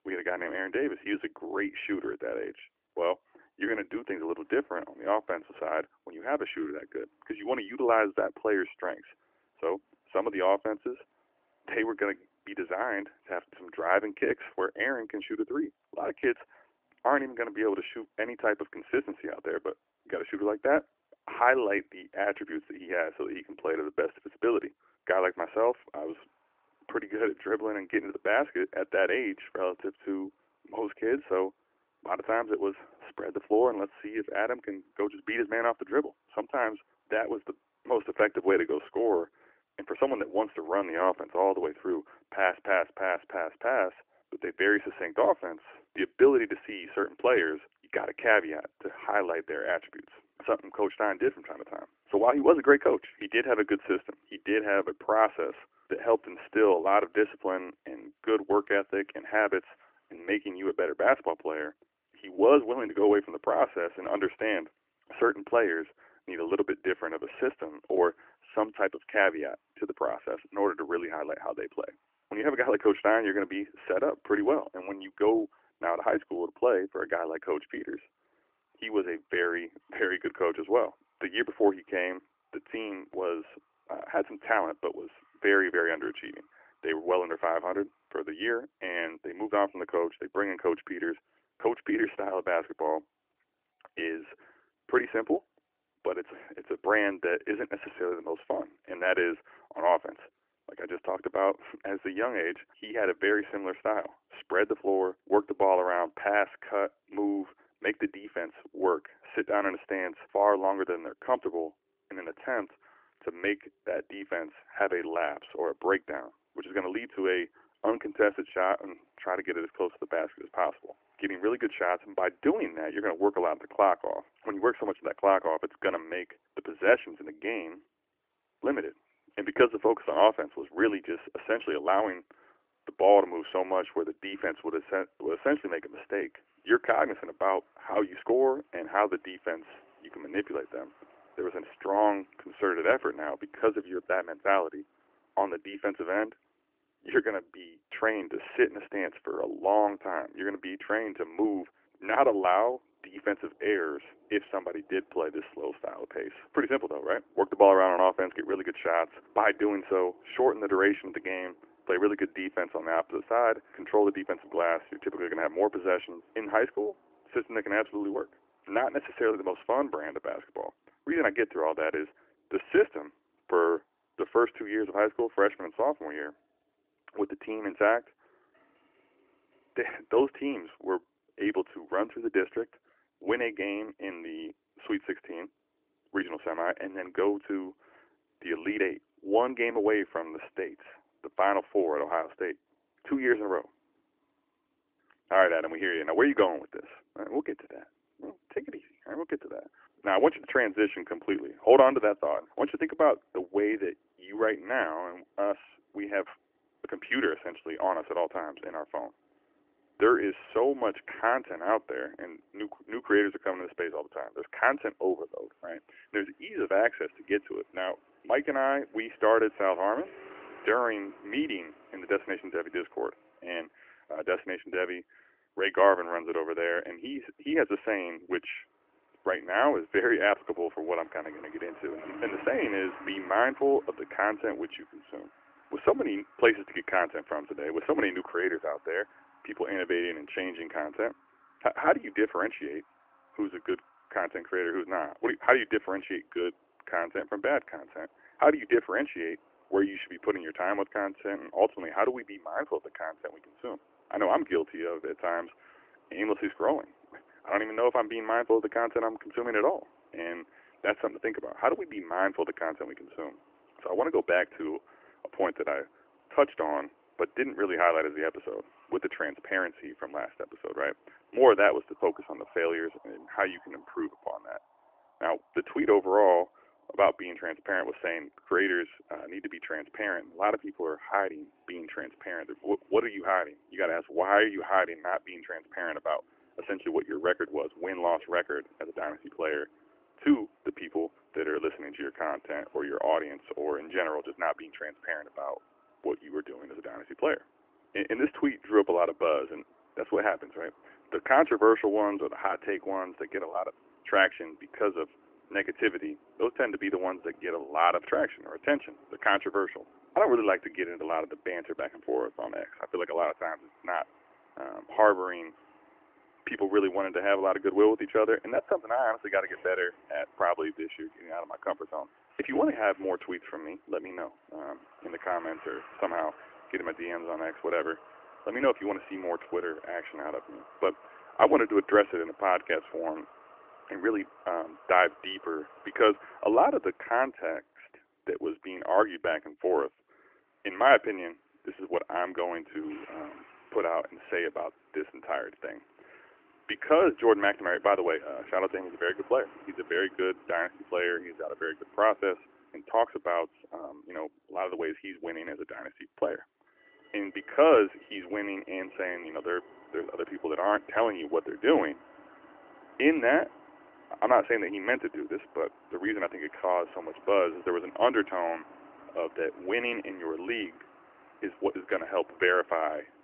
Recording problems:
phone-call audio; nothing above 3 kHz
traffic noise; faint; throughout; 25 dB below the speech

